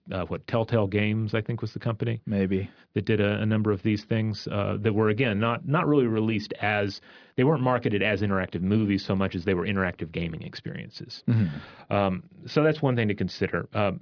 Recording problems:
high frequencies cut off; noticeable; nothing above 5.5 kHz

